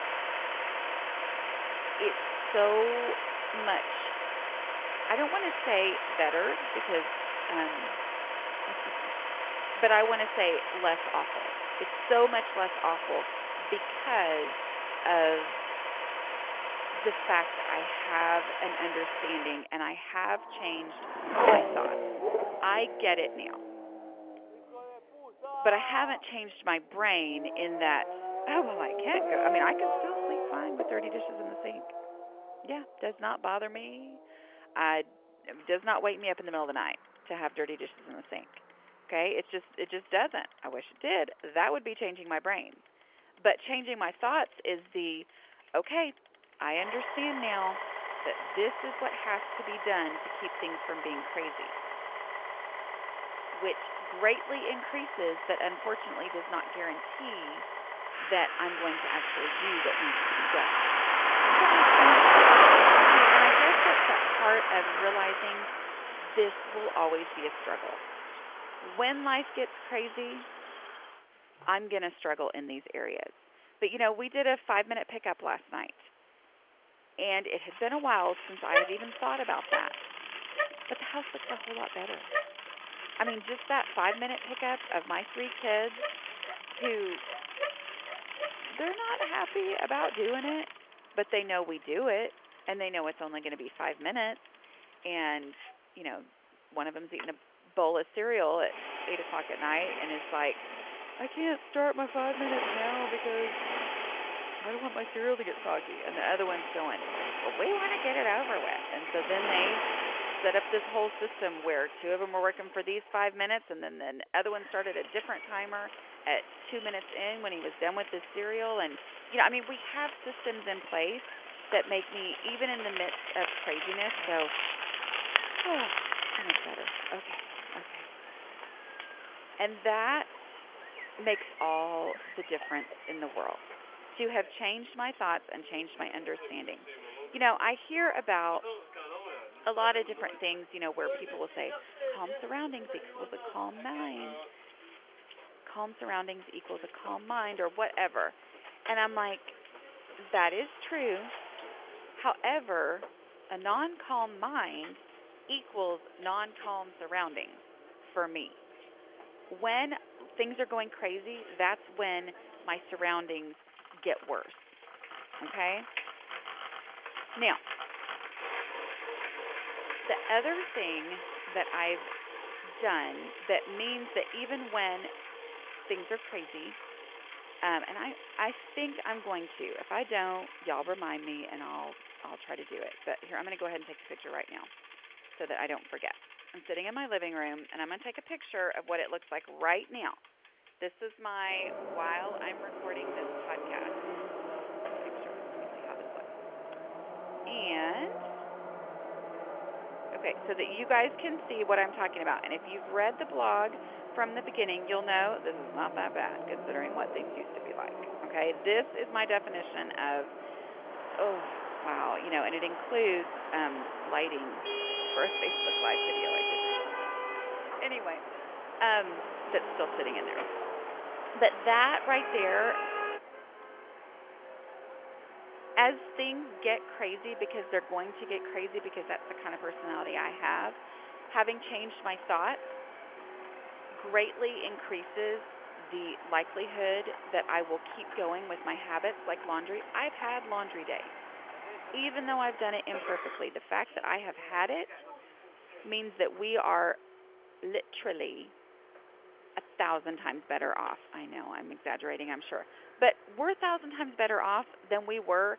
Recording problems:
phone-call audio; nothing above 3 kHz
traffic noise; very loud; throughout; 1 dB above the speech

